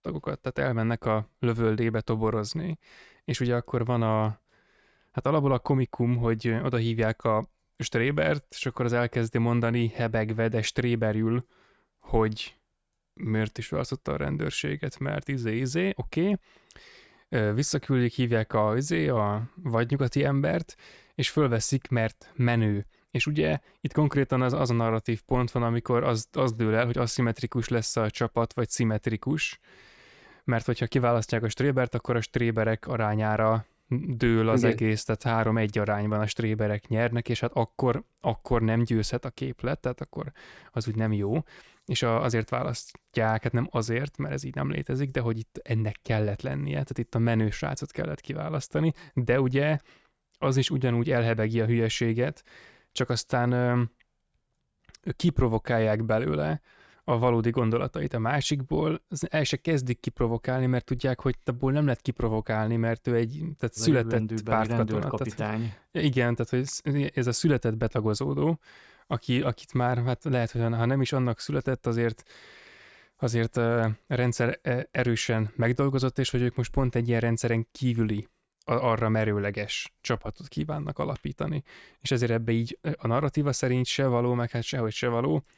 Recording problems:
high frequencies cut off; noticeable; nothing above 8 kHz

